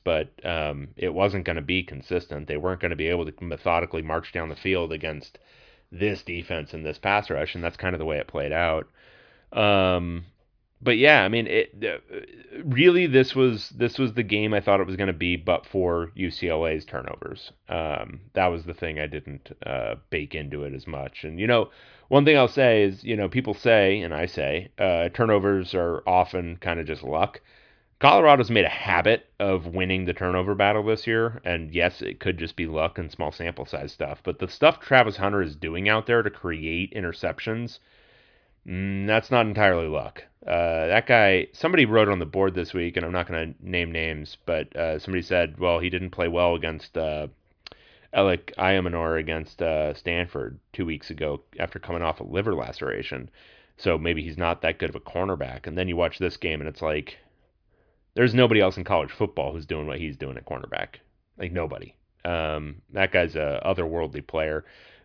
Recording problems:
high frequencies cut off; noticeable; nothing above 5.5 kHz

